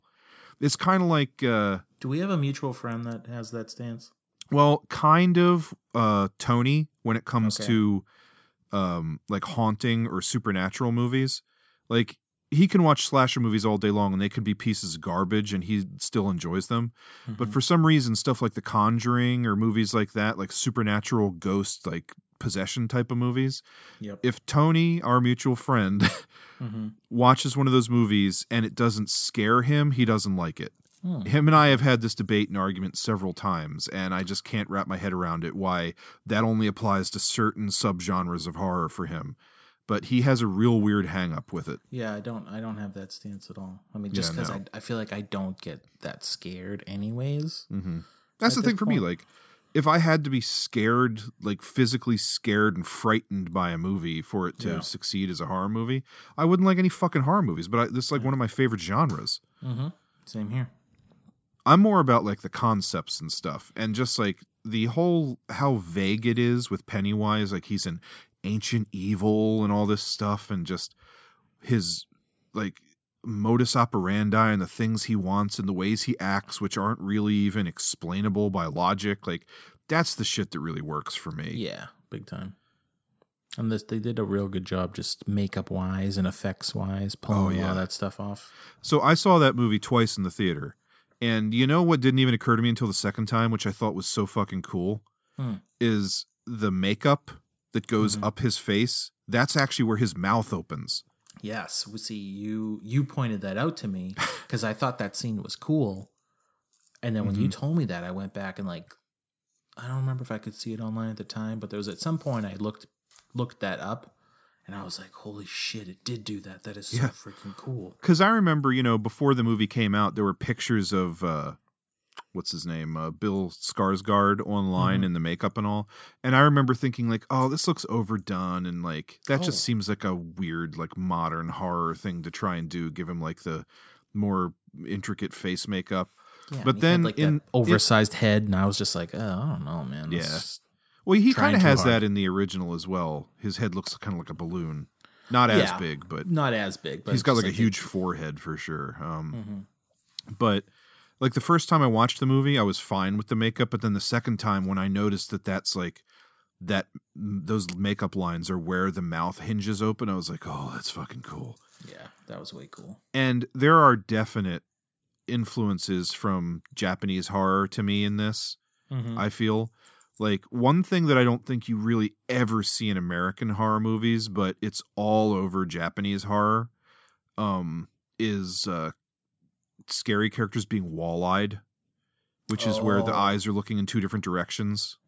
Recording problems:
high frequencies cut off; noticeable; nothing above 8 kHz

